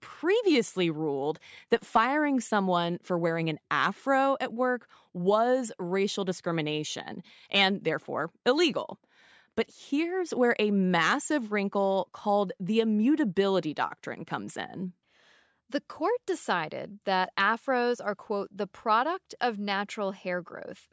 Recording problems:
high frequencies cut off; noticeable; nothing above 8 kHz

